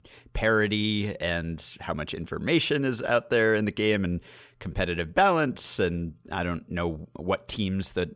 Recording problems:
high frequencies cut off; severe; nothing above 4 kHz

